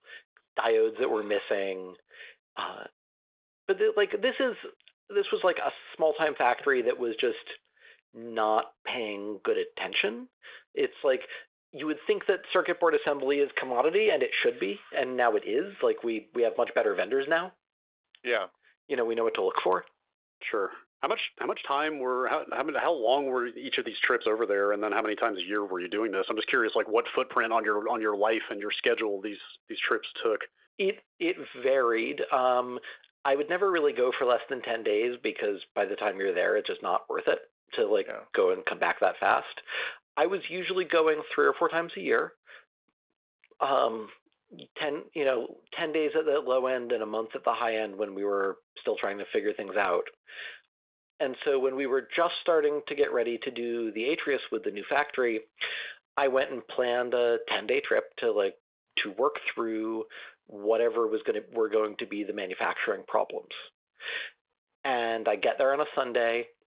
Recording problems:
phone-call audio

